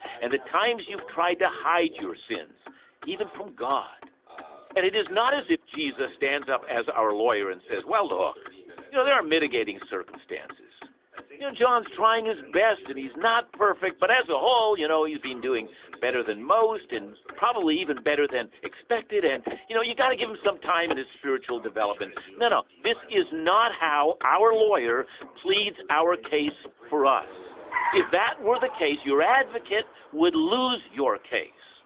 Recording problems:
phone-call audio; nothing above 3.5 kHz
traffic noise; noticeable; throughout; 15 dB below the speech
voice in the background; faint; throughout; 25 dB below the speech

